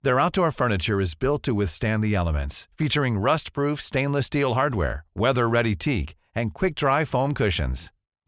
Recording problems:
high frequencies cut off; severe; nothing above 4 kHz

